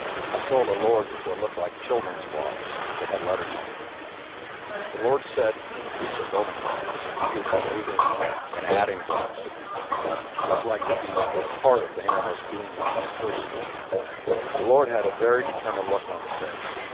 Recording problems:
phone-call audio; poor line
wind noise on the microphone; heavy; 8 dB below the speech
rain or running water; loud; throughout; 4 dB below the speech
voice in the background; noticeable; throughout; 15 dB below the speech

